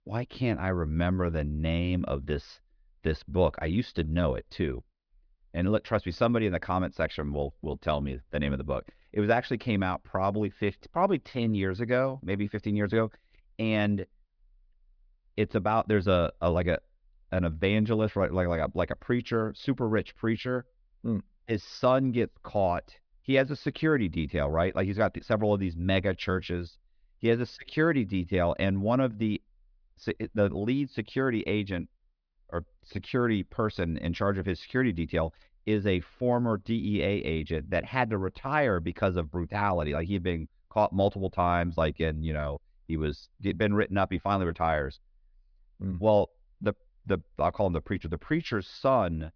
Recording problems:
high frequencies cut off; noticeable; nothing above 5.5 kHz

